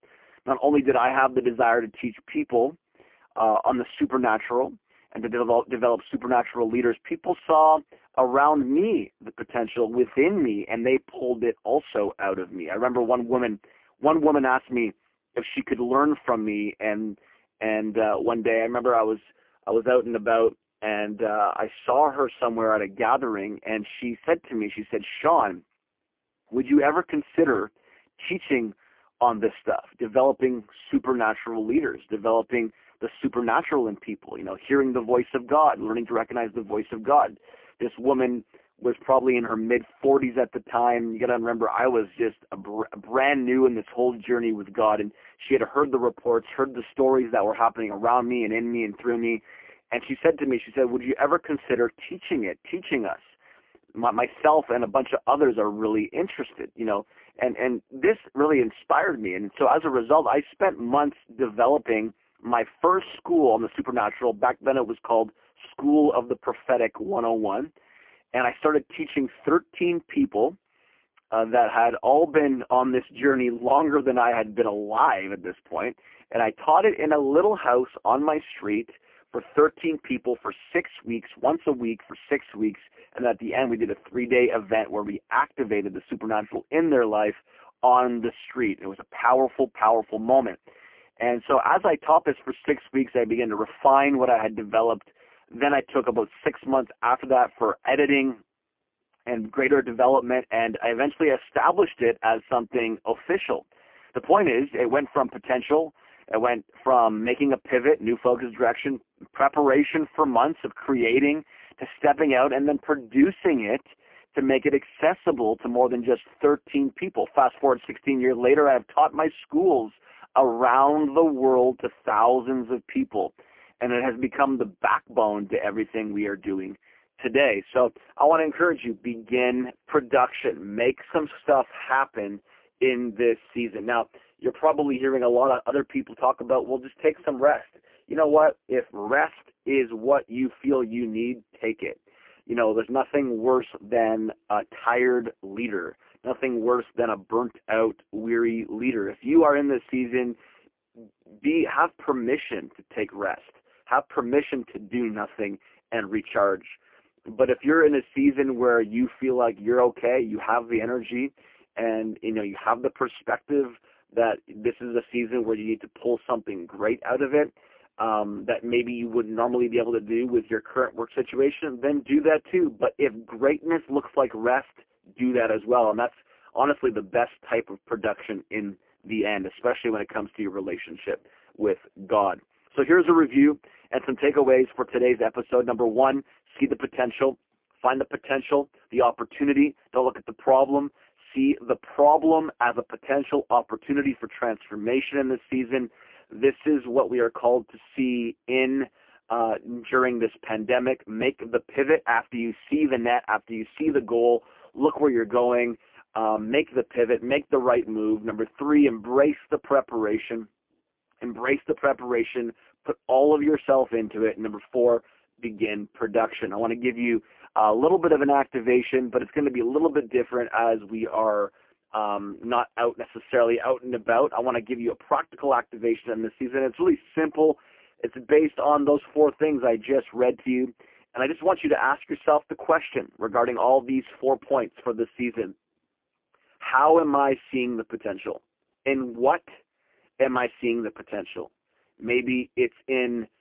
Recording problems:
phone-call audio; poor line

